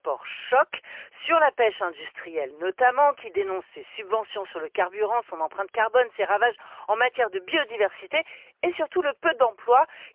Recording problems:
phone-call audio; poor line; nothing above 3 kHz

